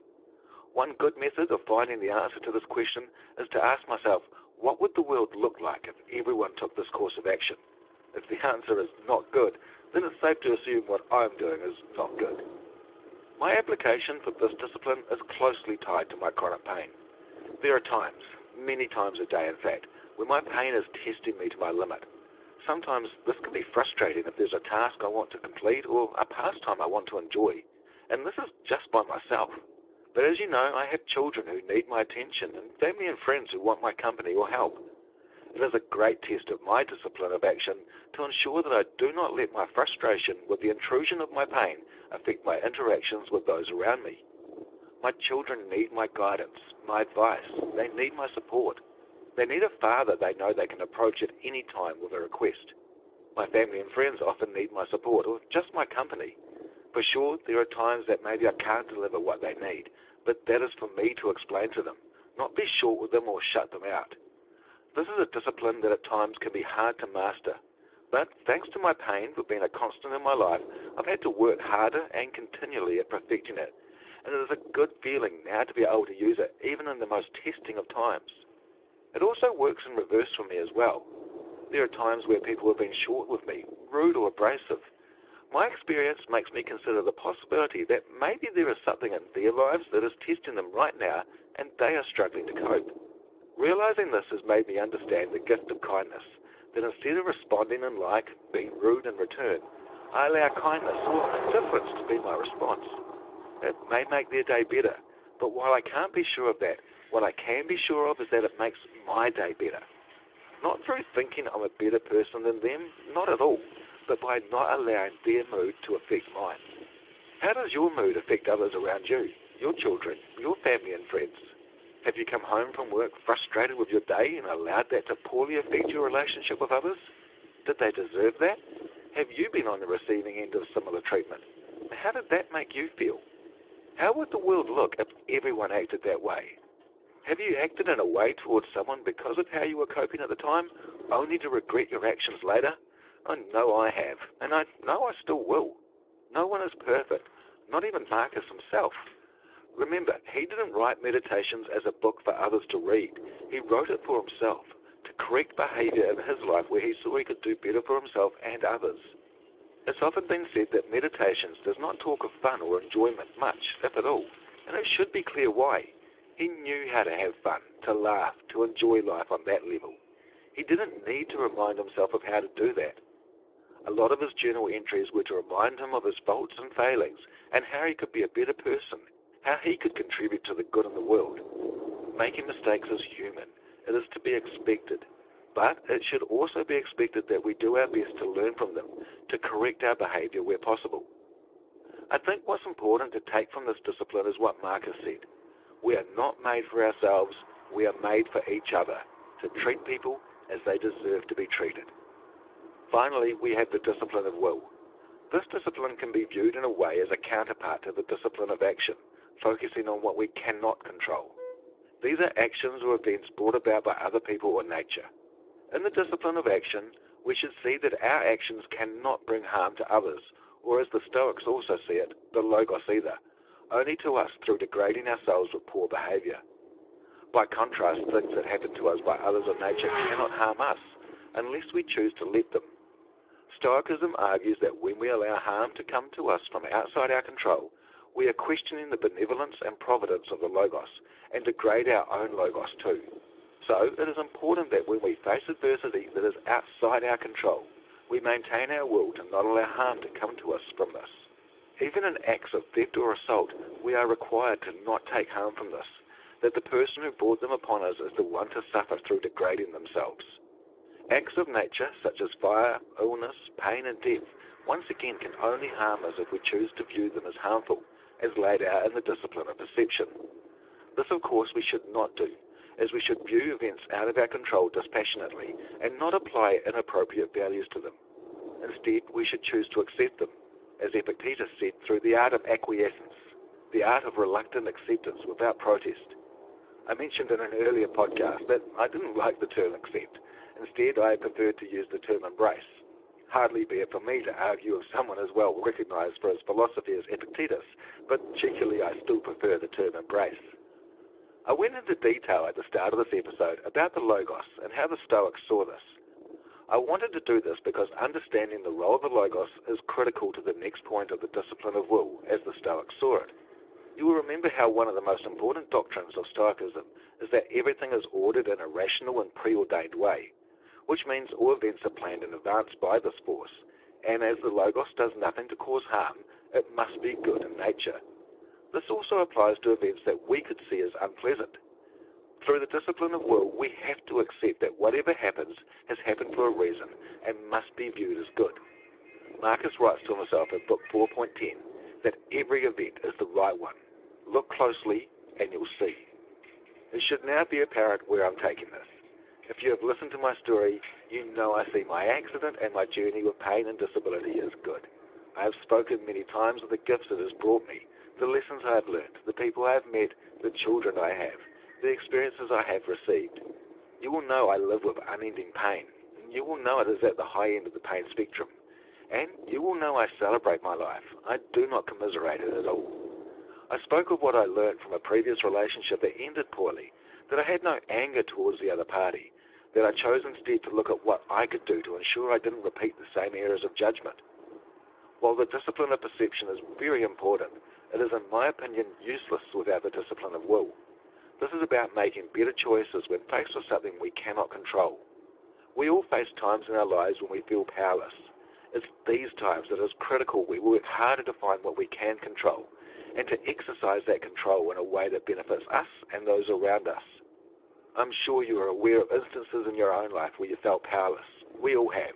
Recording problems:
phone-call audio; nothing above 3.5 kHz
traffic noise; noticeable; throughout; 20 dB below the speech
wind noise on the microphone; occasional gusts; 20 dB below the speech

